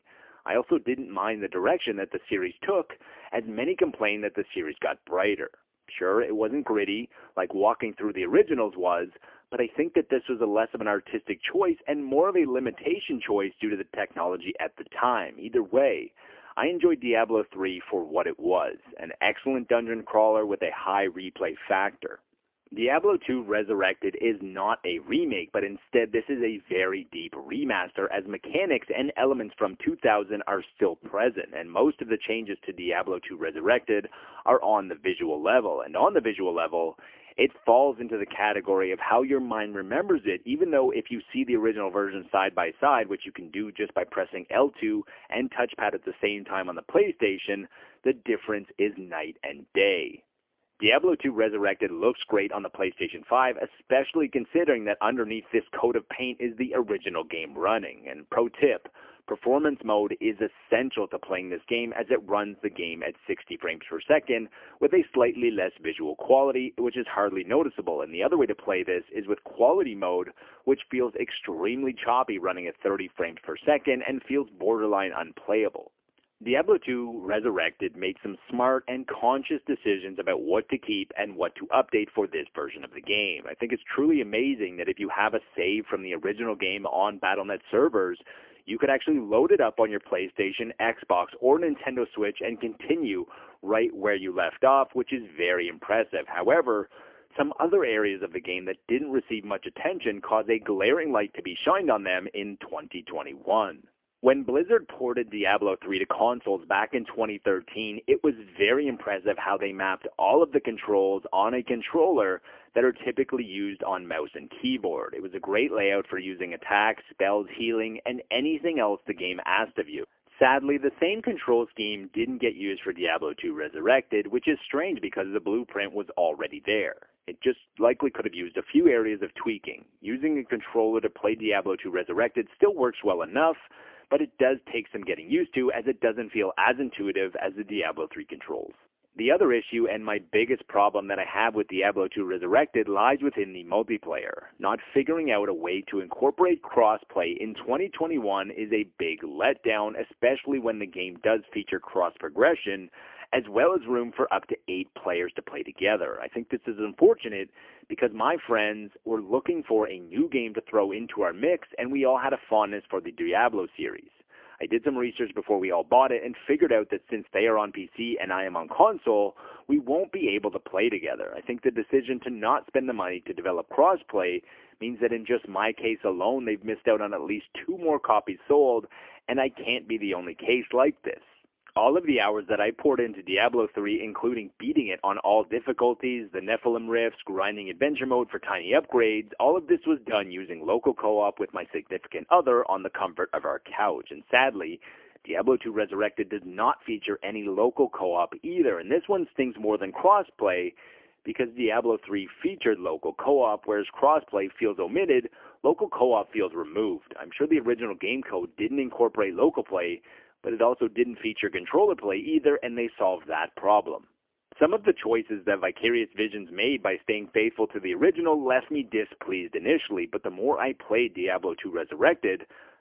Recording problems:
phone-call audio; poor line; nothing above 3 kHz

